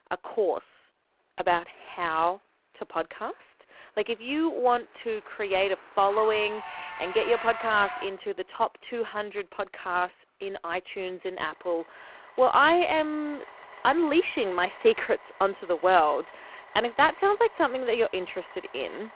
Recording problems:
phone-call audio; poor line
traffic noise; noticeable; throughout; 15 dB below the speech

